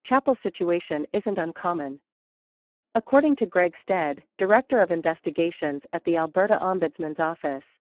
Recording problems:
phone-call audio; poor line

